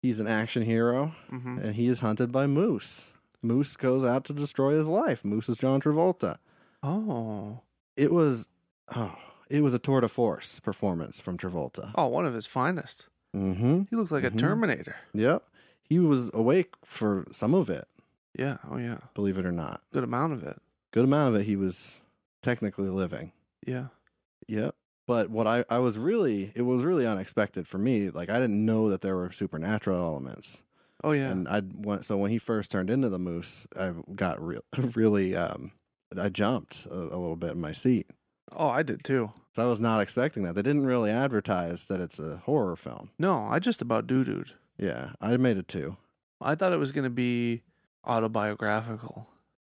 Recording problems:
high frequencies cut off; severe; nothing above 4 kHz

